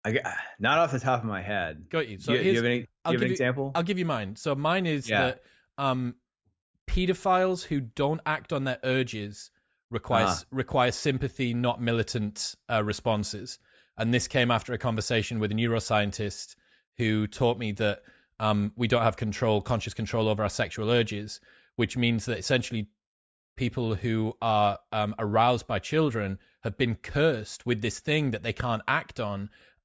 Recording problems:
high frequencies cut off; noticeable; nothing above 8 kHz

